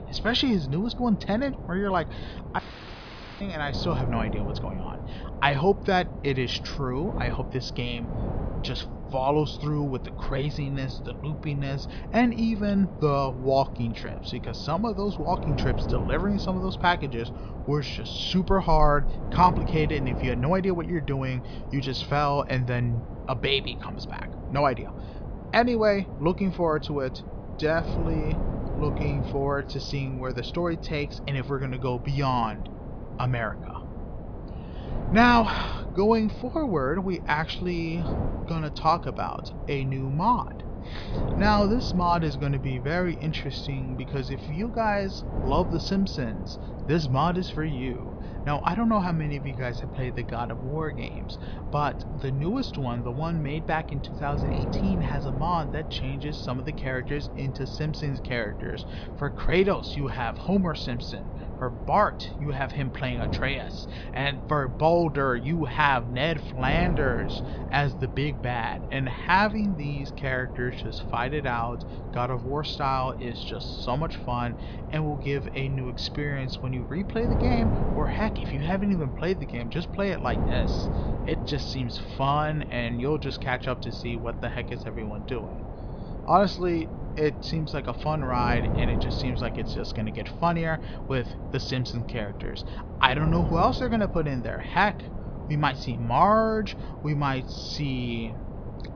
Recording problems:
high frequencies cut off; noticeable; nothing above 5.5 kHz
wind noise on the microphone; occasional gusts; 15 dB below the speech
audio cutting out; at 2.5 s for 1 s

